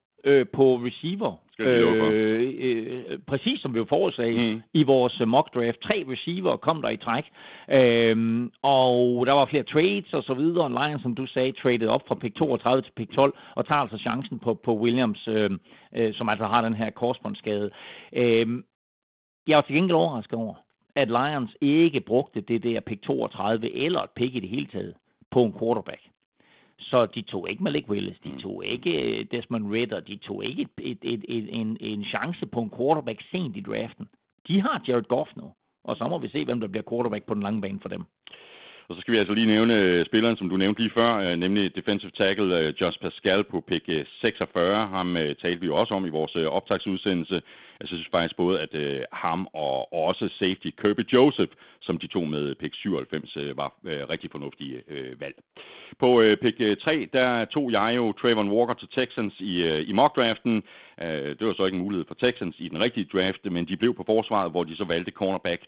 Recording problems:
phone-call audio

